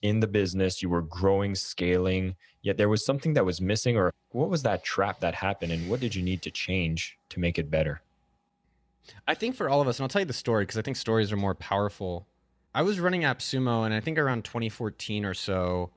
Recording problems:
high frequencies cut off; noticeable; nothing above 8 kHz

